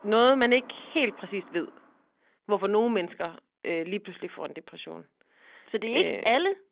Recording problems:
phone-call audio
traffic noise; faint; until 1.5 s; 25 dB below the speech

